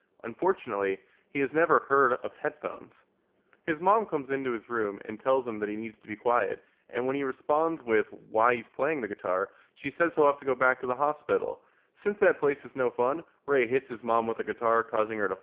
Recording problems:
phone-call audio; poor line

